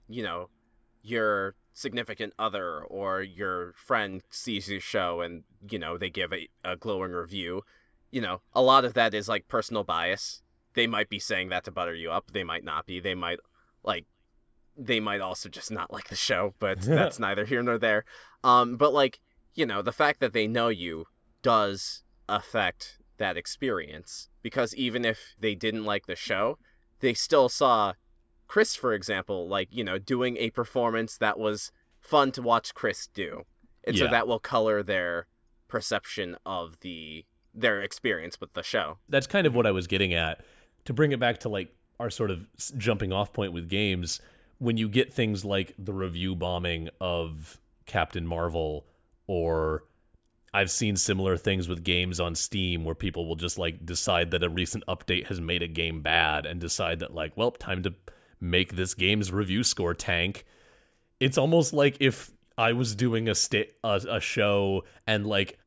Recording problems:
high frequencies cut off; noticeable; nothing above 8 kHz

